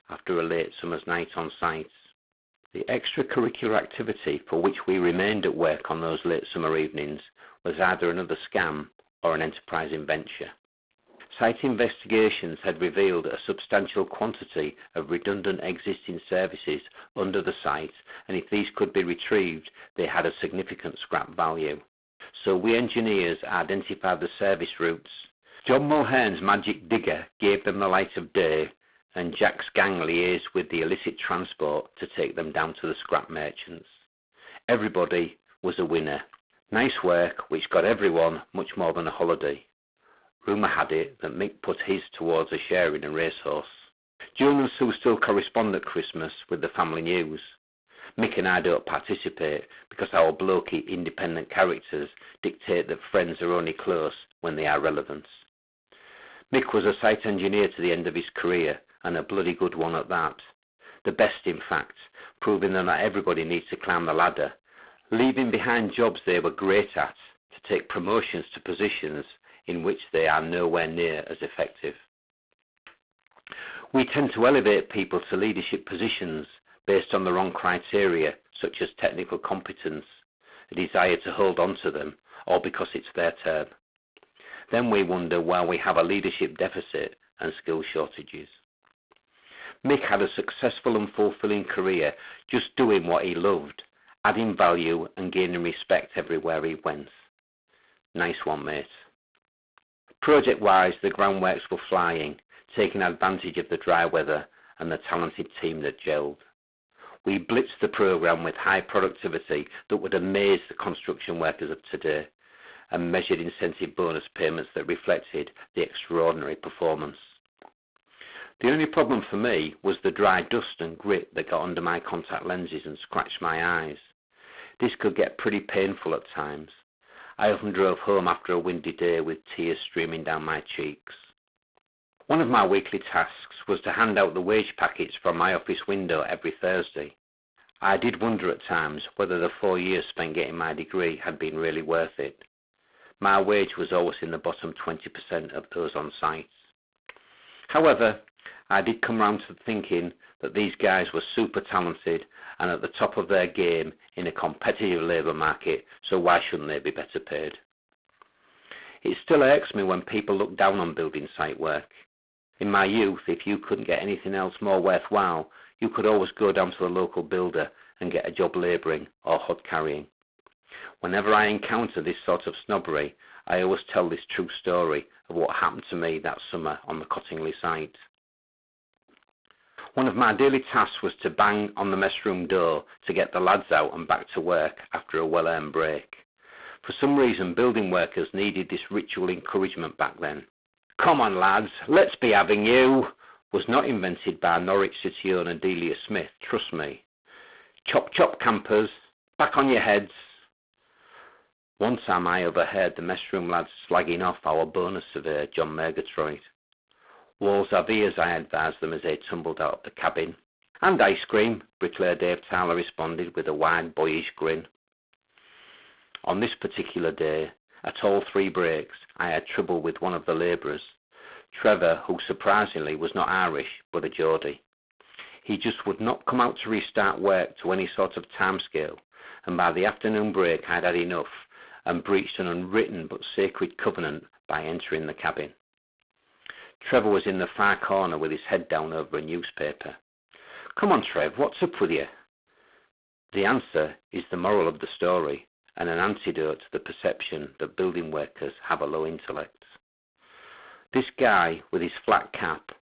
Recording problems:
phone-call audio; poor line; nothing above 4 kHz
distortion; slight; 15 dB below the speech

